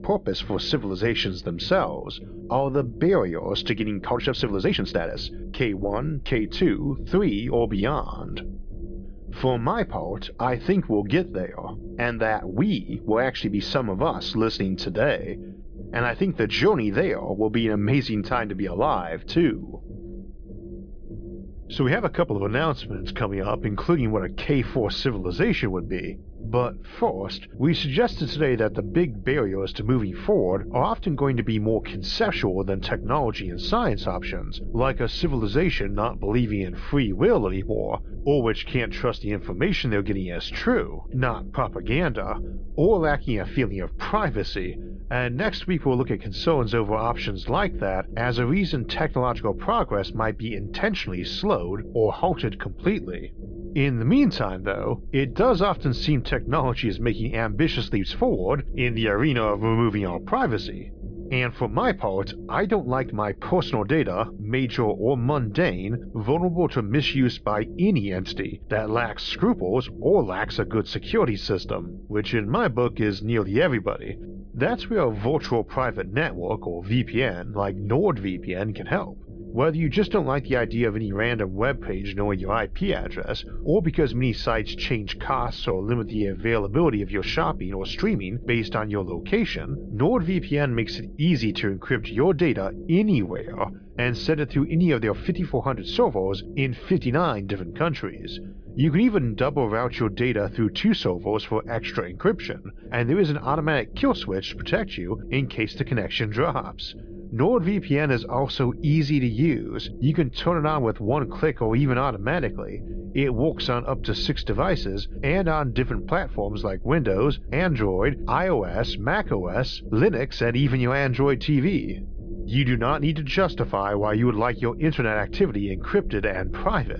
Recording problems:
high frequencies cut off; noticeable; nothing above 5.5 kHz
low rumble; noticeable; throughout; 20 dB below the speech
uneven, jittery; strongly; from 4 s to 1:34

